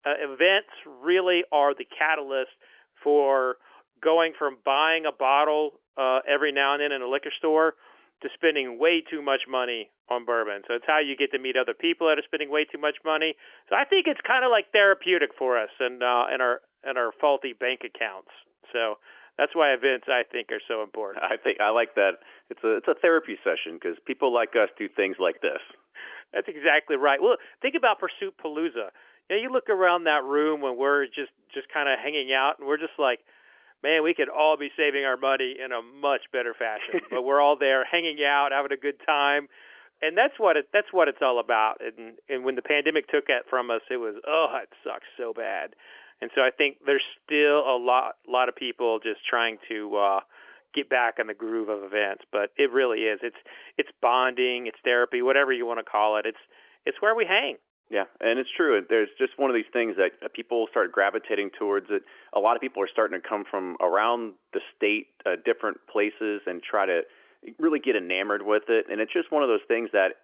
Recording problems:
phone-call audio; nothing above 3.5 kHz

